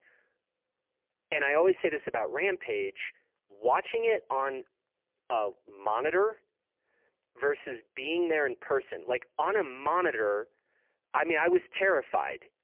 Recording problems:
phone-call audio; poor line; nothing above 3 kHz

